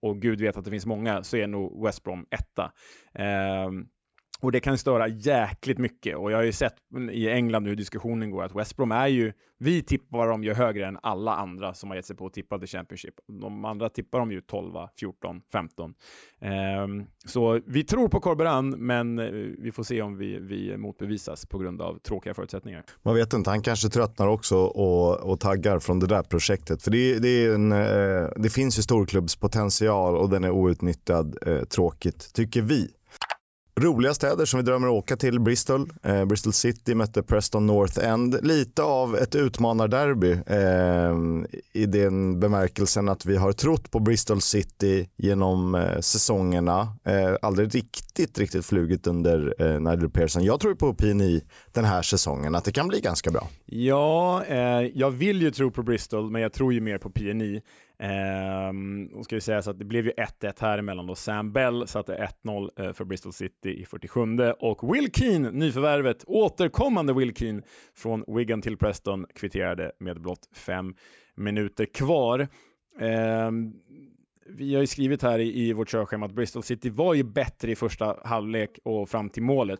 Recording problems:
high frequencies cut off; noticeable; nothing above 8 kHz

